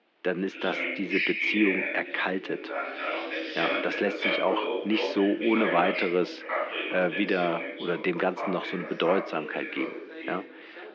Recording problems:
muffled; very; fading above 3 kHz
thin; somewhat; fading below 250 Hz
high frequencies cut off; slight; nothing above 8 kHz
background chatter; loud; throughout; 2 voices, 2 dB below the speech

